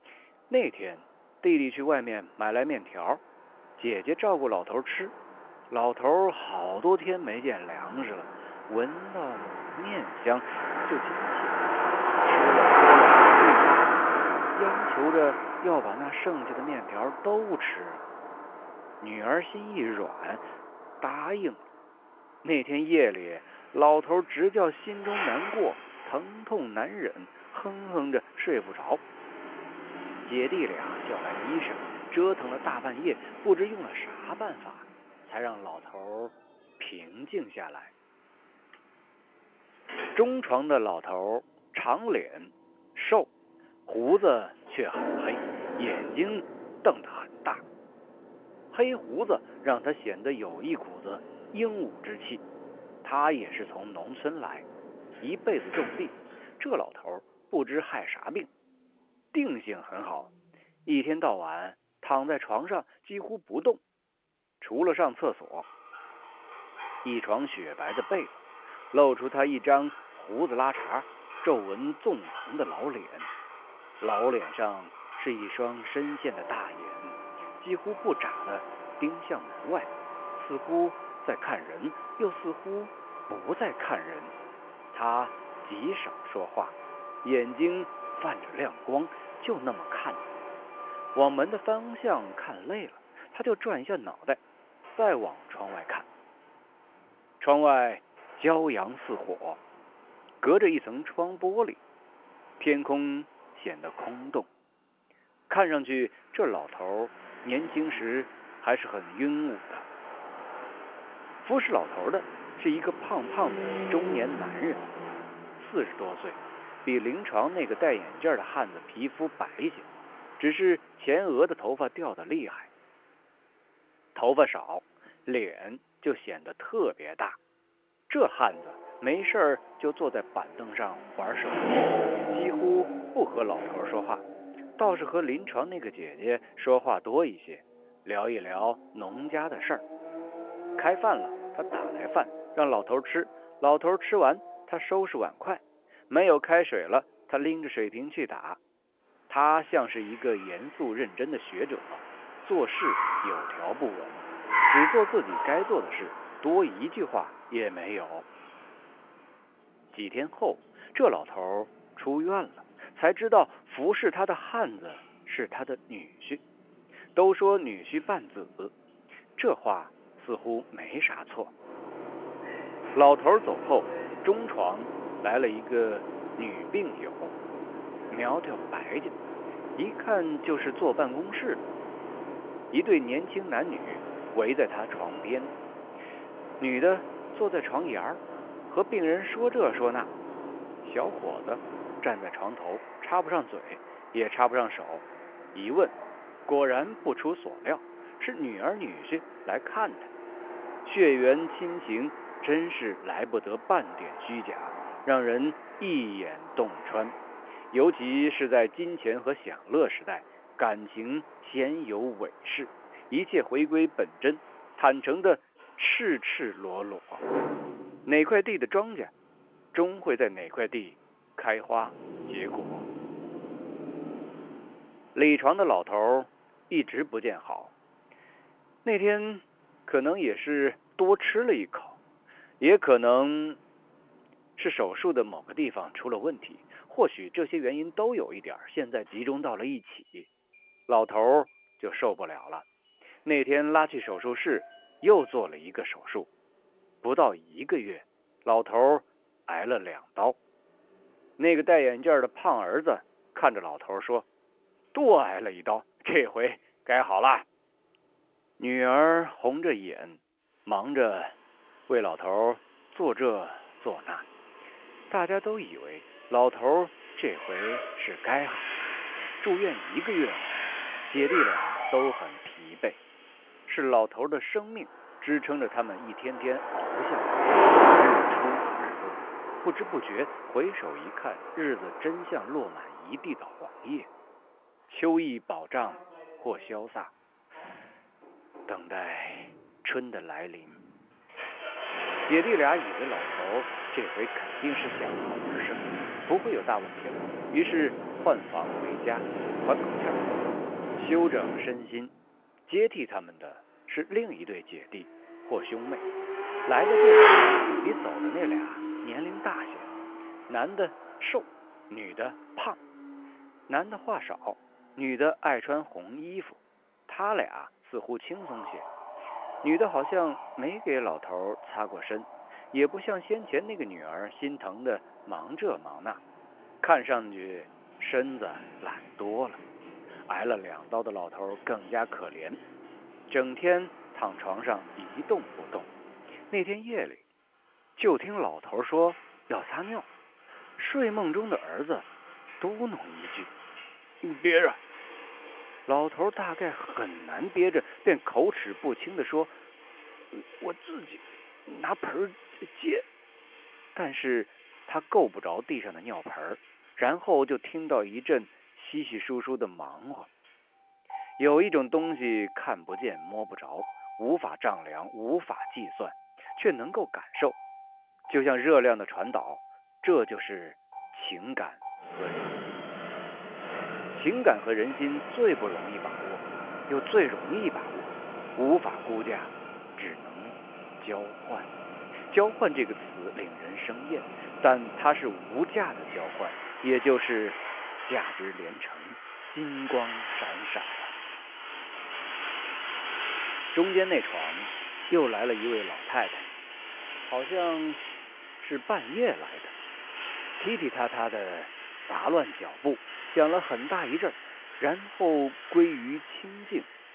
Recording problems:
phone-call audio
traffic noise; loud; throughout; 2 dB below the speech

